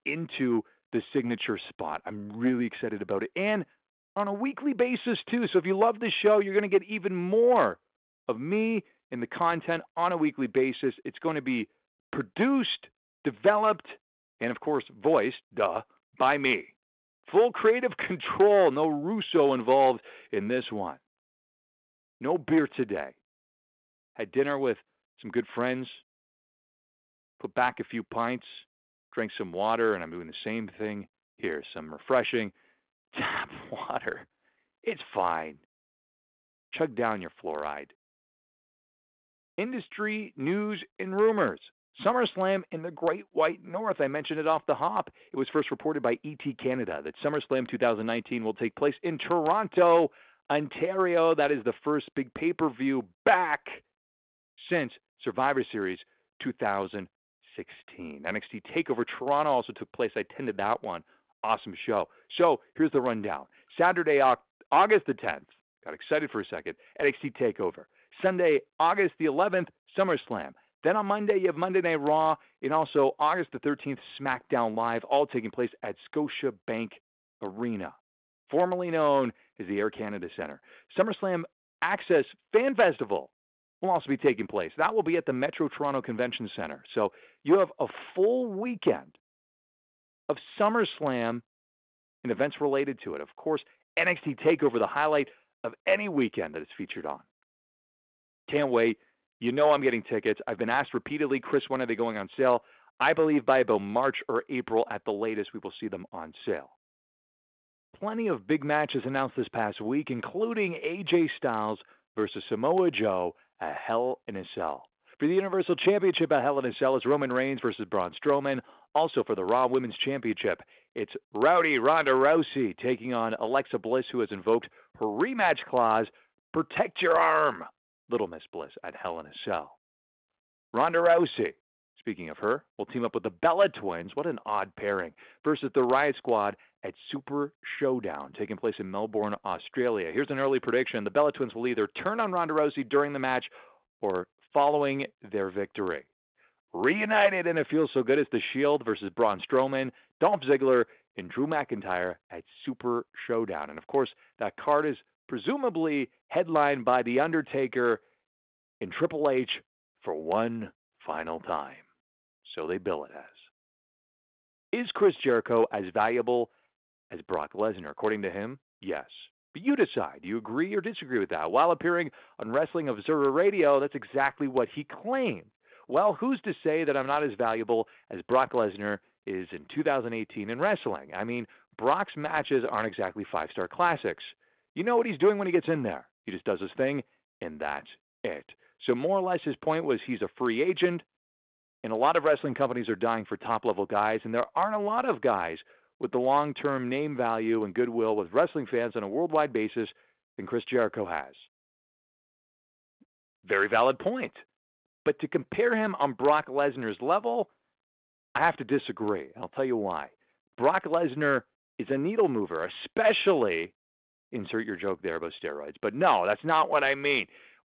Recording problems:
phone-call audio; nothing above 3.5 kHz

